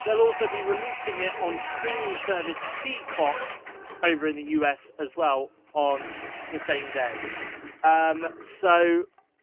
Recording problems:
phone-call audio; poor line; nothing above 3 kHz
household noises; loud; throughout; 8 dB below the speech

